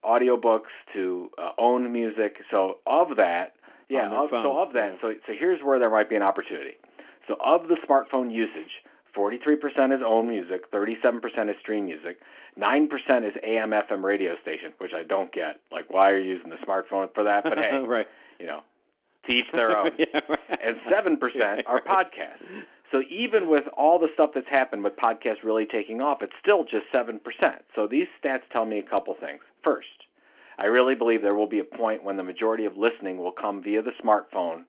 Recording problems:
phone-call audio

